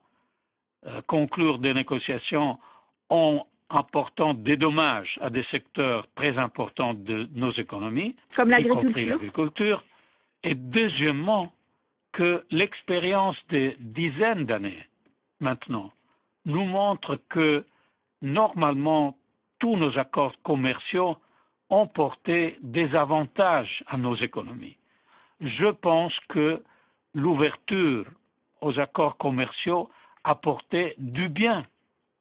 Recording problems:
phone-call audio

